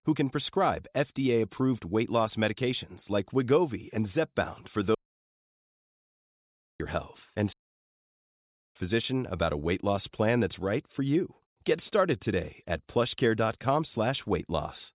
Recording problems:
high frequencies cut off; severe; nothing above 4 kHz
audio cutting out; at 5 s for 2 s and at 7.5 s for 1 s

